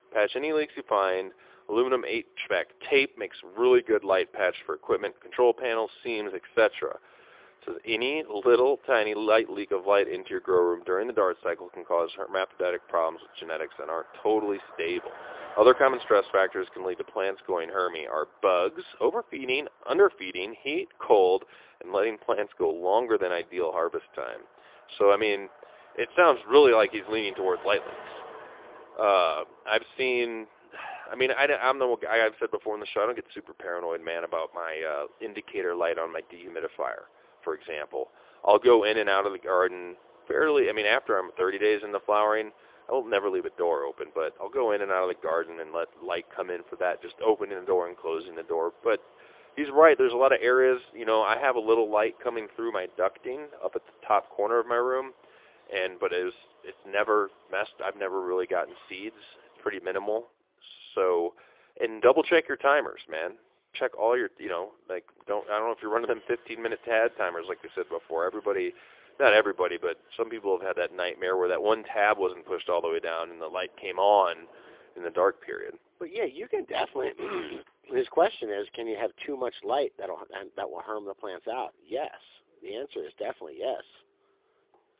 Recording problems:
phone-call audio; poor line; nothing above 3.5 kHz
traffic noise; faint; throughout; 25 dB below the speech

